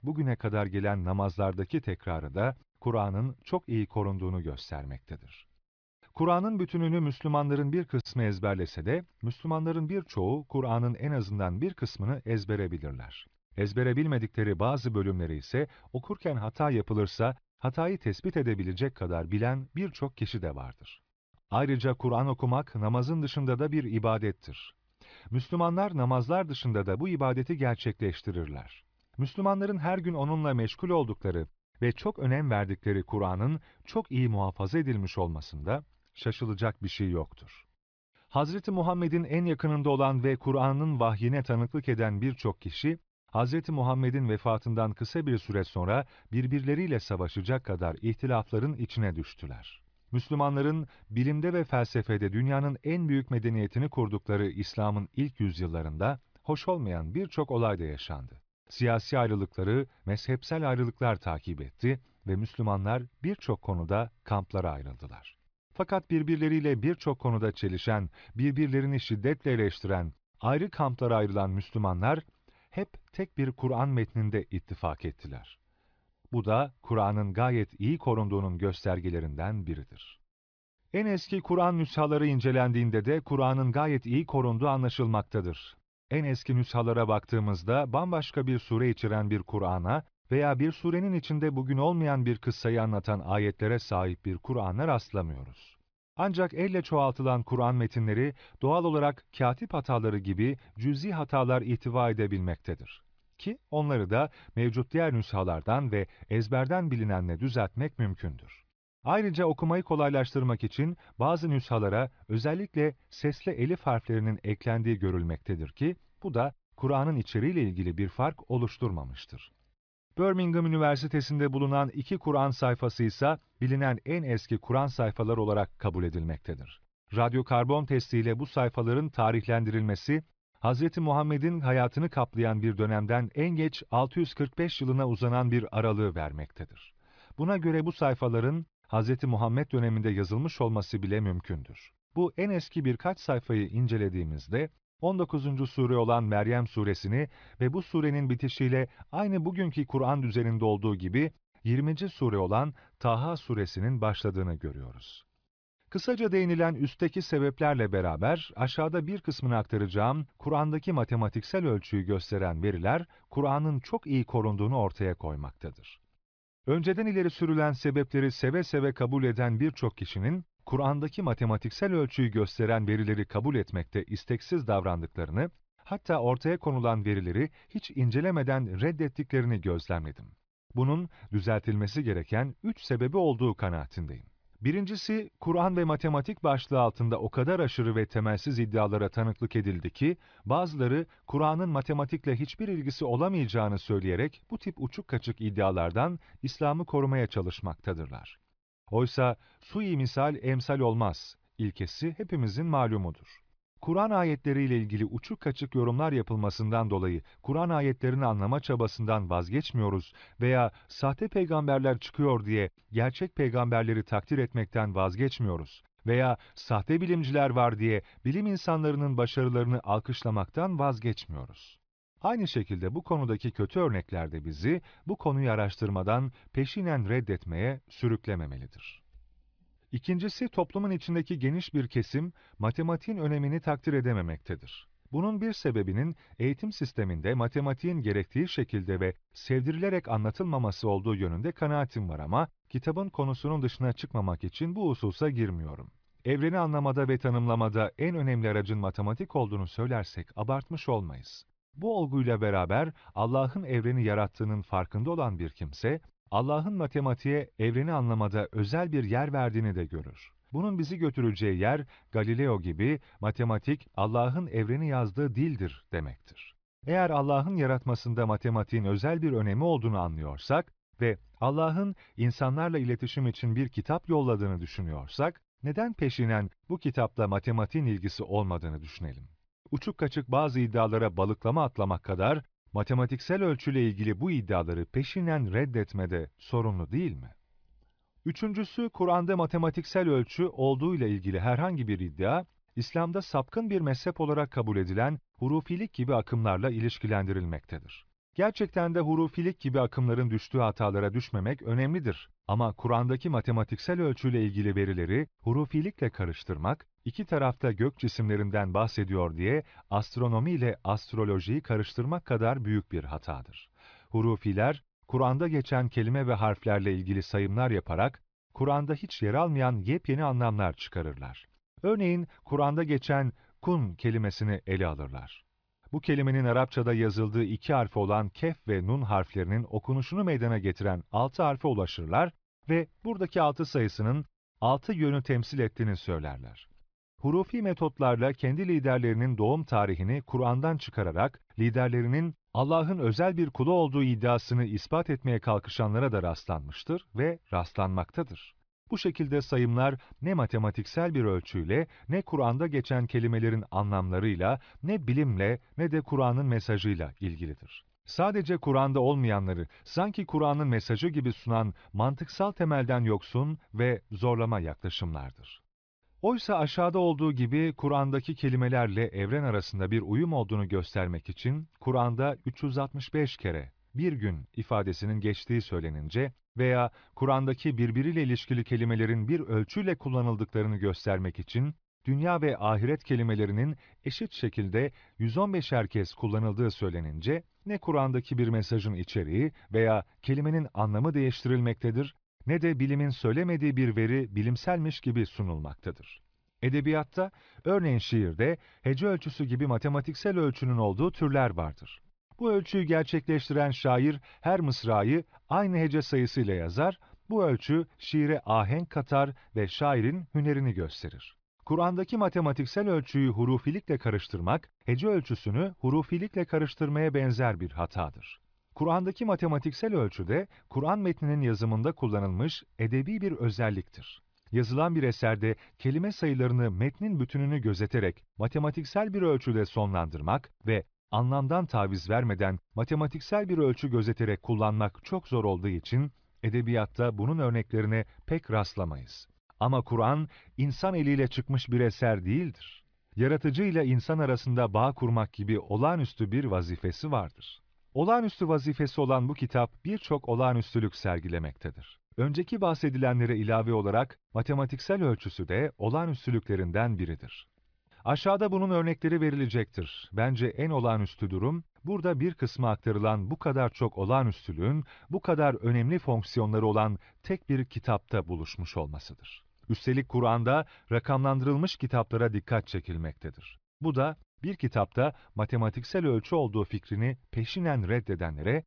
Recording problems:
high frequencies cut off; noticeable; nothing above 5.5 kHz

